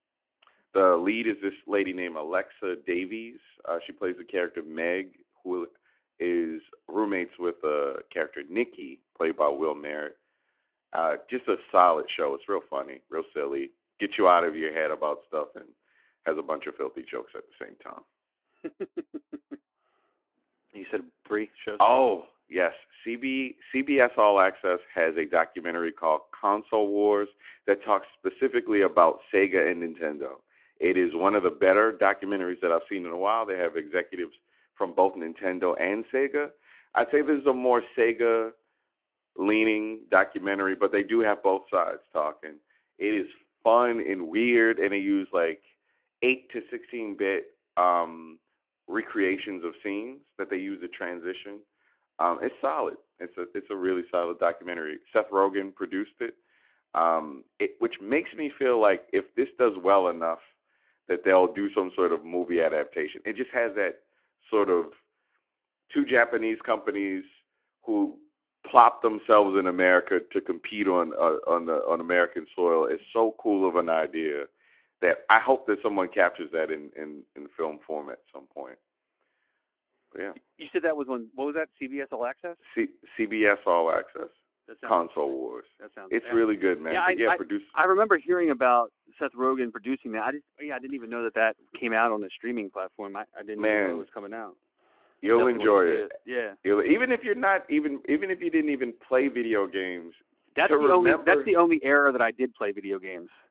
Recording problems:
phone-call audio

